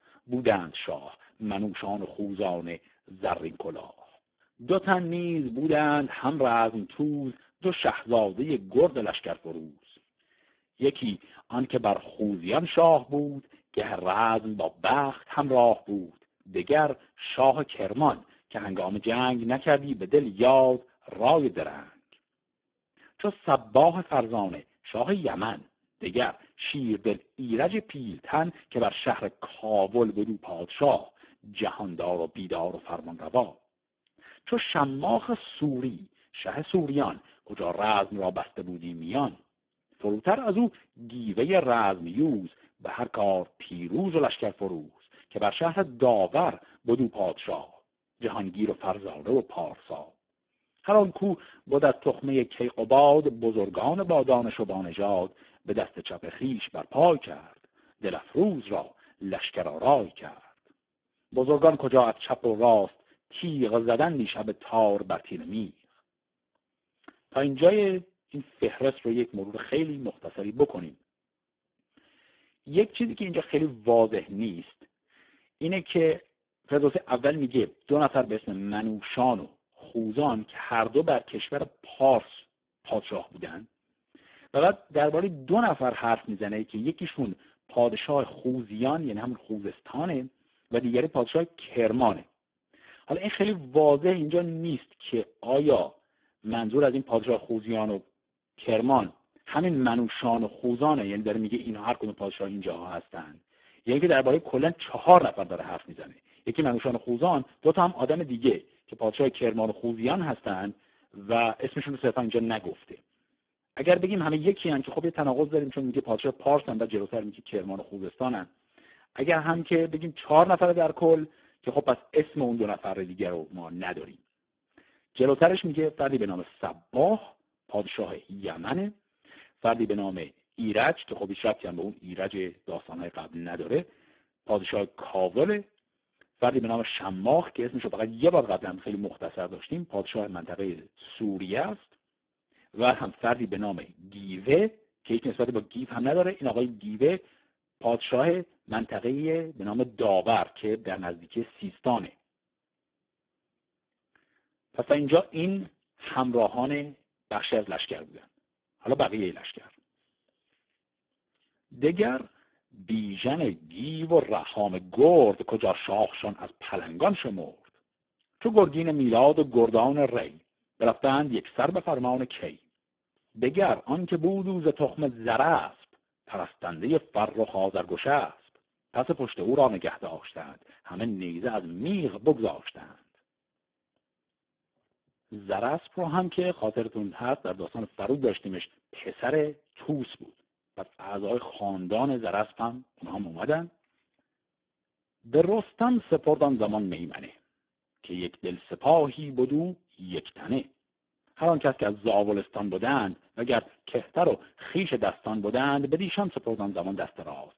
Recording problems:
phone-call audio; poor line

